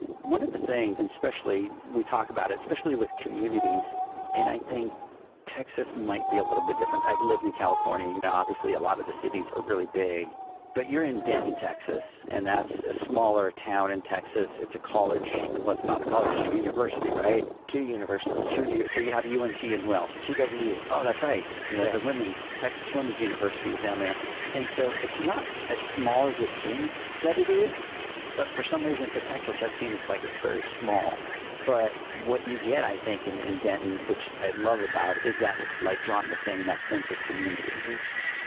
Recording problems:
phone-call audio; poor line
wind in the background; loud; throughout; 5 dB below the speech

